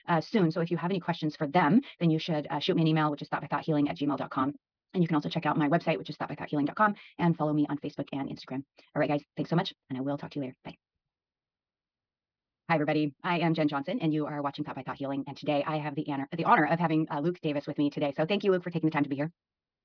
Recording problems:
wrong speed, natural pitch; too fast; 1.6 times normal speed
high frequencies cut off; noticeable; nothing above 5.5 kHz

